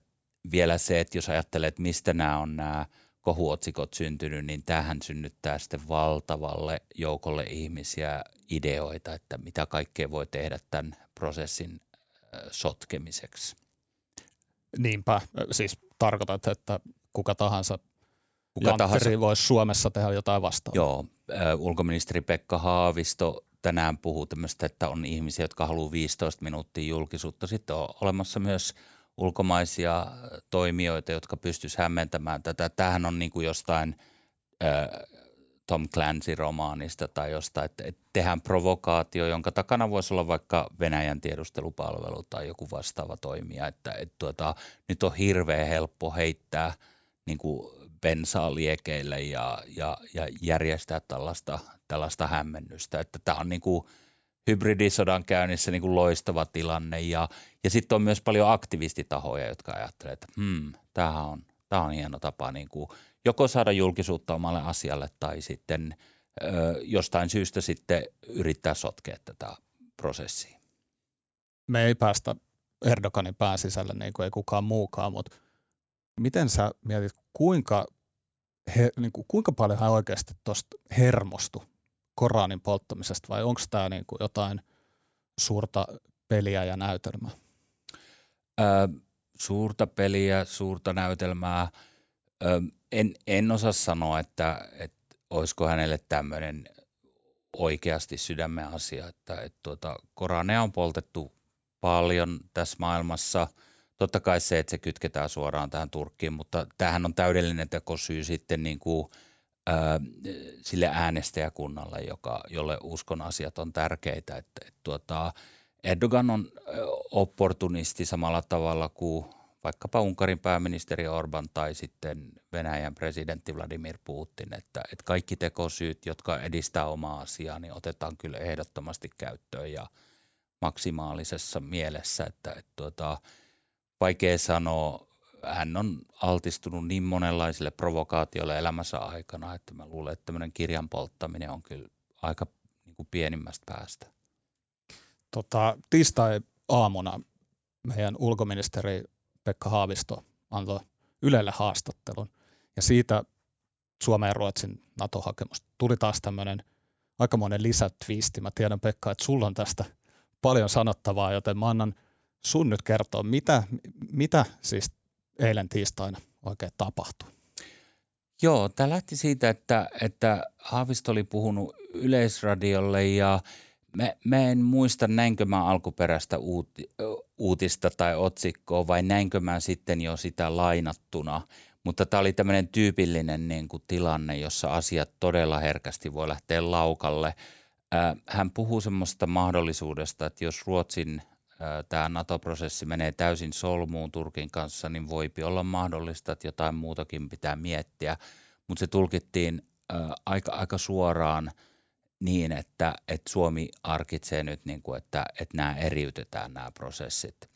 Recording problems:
high frequencies cut off; noticeable; nothing above 8 kHz

